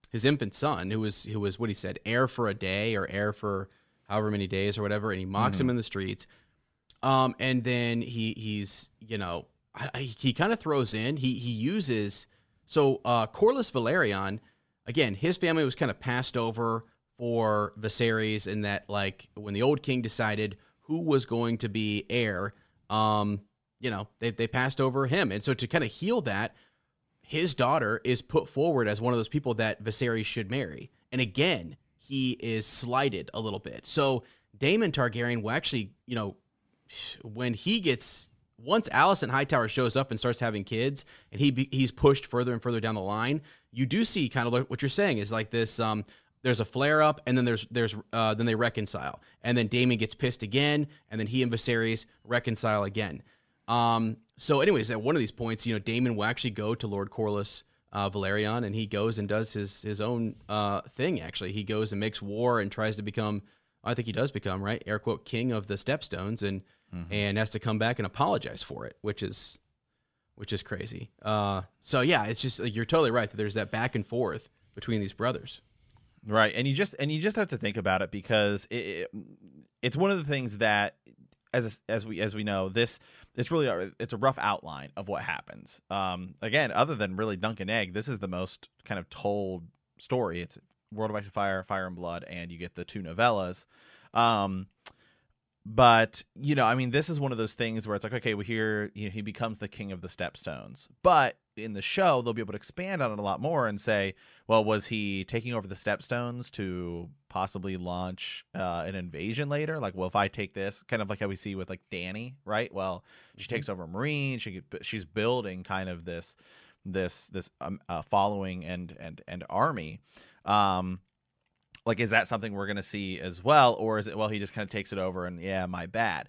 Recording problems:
high frequencies cut off; severe; nothing above 4 kHz

